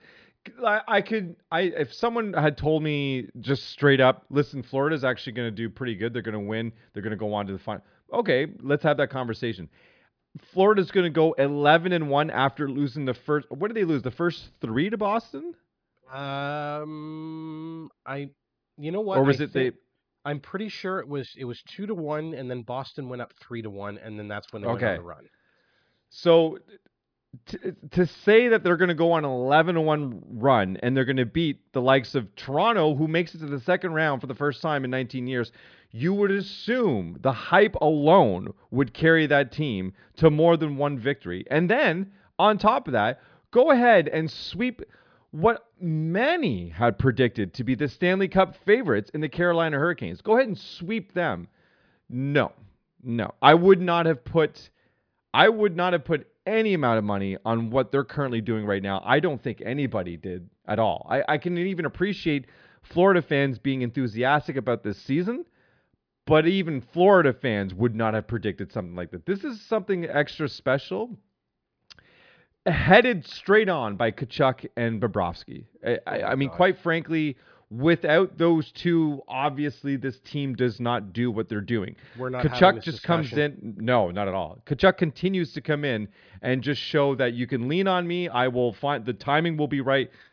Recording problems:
high frequencies cut off; noticeable; nothing above 5.5 kHz

